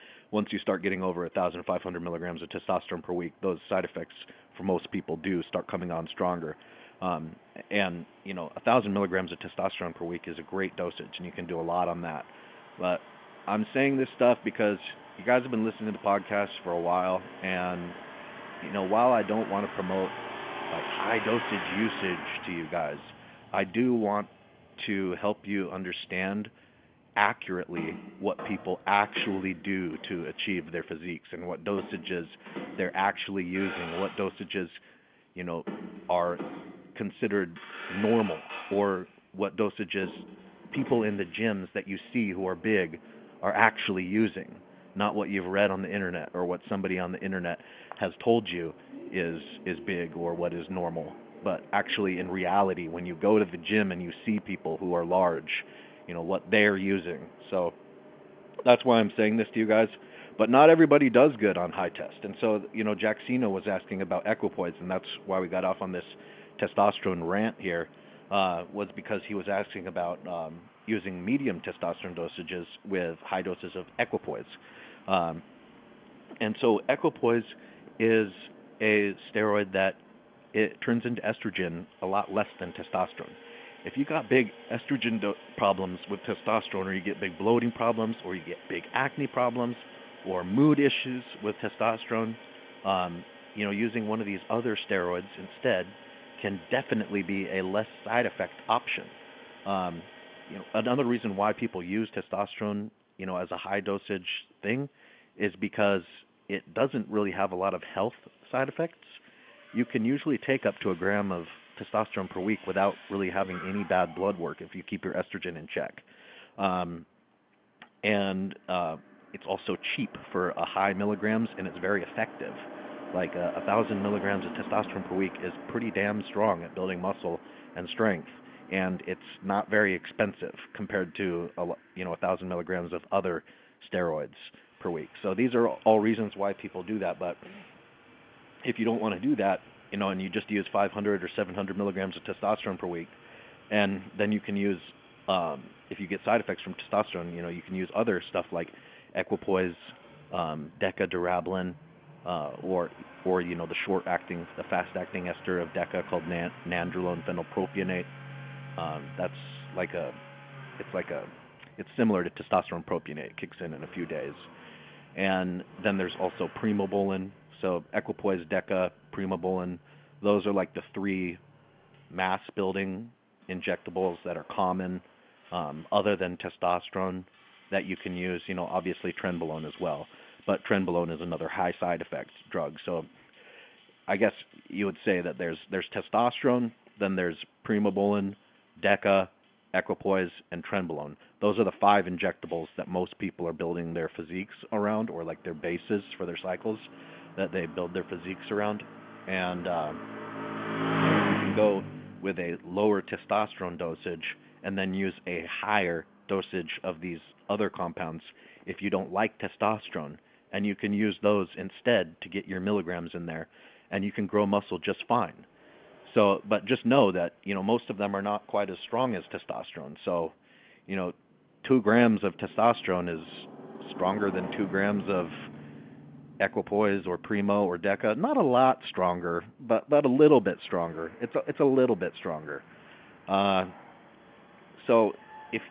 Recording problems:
phone-call audio; nothing above 3.5 kHz
traffic noise; noticeable; throughout; 15 dB below the speech

